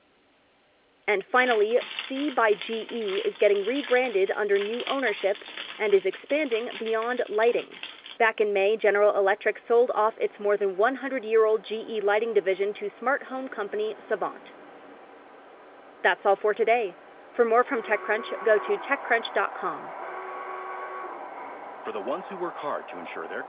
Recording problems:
phone-call audio; nothing above 3.5 kHz
wind in the background; noticeable; throughout; 15 dB below the speech
jangling keys; noticeable; from 1.5 to 8 s; peak 8 dB below the speech
alarm; faint; from 18 to 22 s; peak 10 dB below the speech

